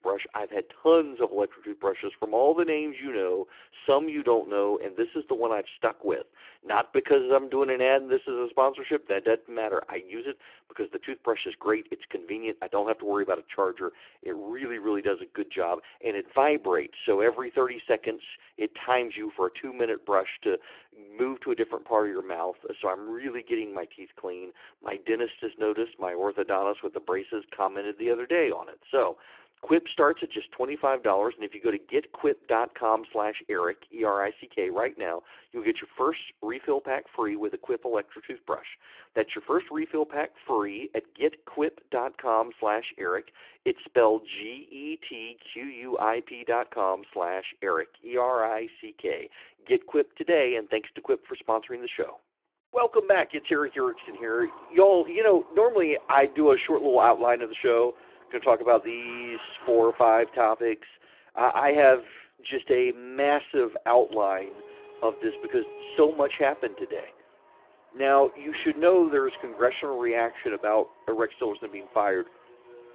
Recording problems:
phone-call audio
traffic noise; faint; from 53 s on; 20 dB below the speech

